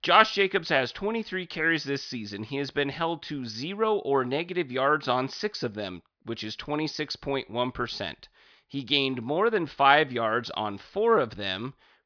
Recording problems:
high frequencies cut off; noticeable; nothing above 5.5 kHz

